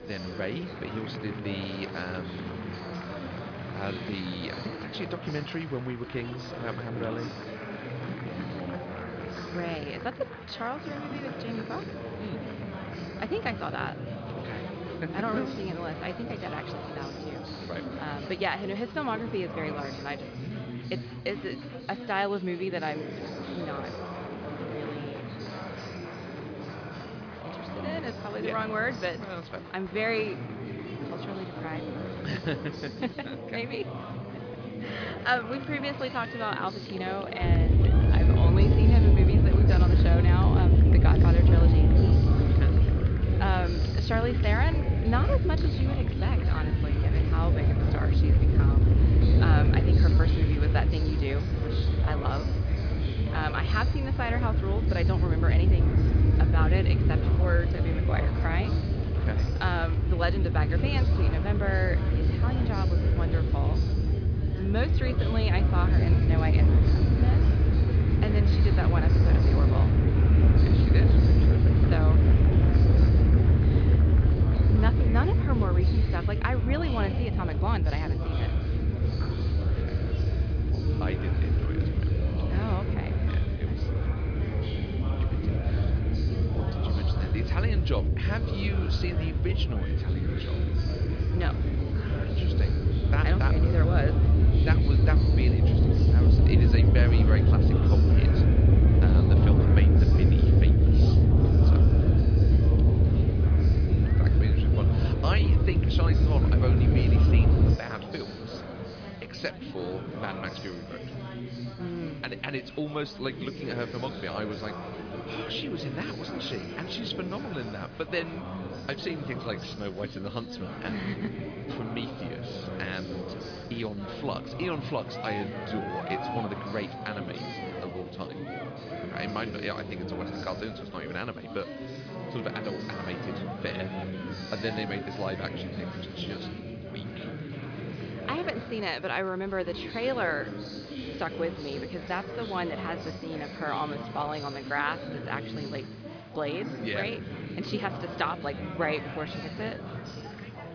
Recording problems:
high frequencies cut off; noticeable; nothing above 5.5 kHz
wind noise on the microphone; heavy; from 37 s to 1:48; 2 dB below the speech
chatter from many people; loud; throughout; 3 dB below the speech

